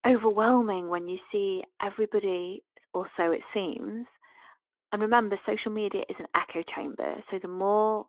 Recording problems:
phone-call audio

